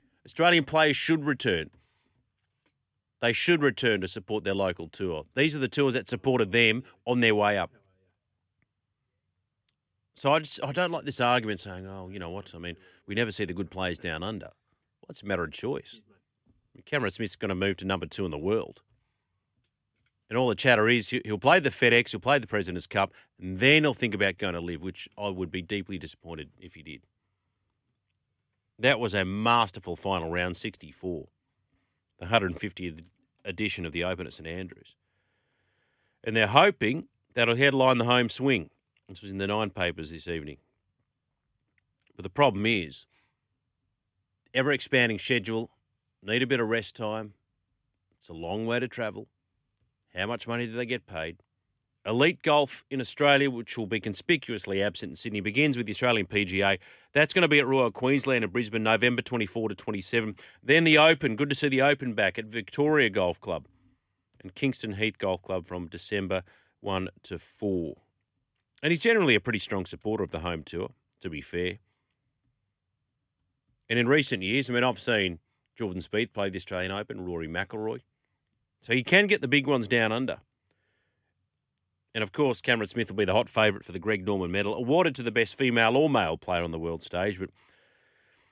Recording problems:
high frequencies cut off; severe; nothing above 4 kHz

